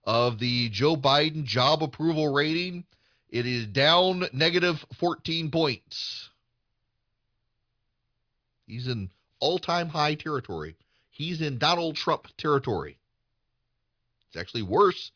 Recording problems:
high frequencies cut off; noticeable; nothing above 5.5 kHz

